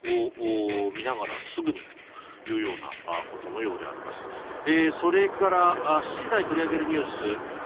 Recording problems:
phone-call audio; poor line; nothing above 3.5 kHz
traffic noise; loud; throughout; 10 dB below the speech

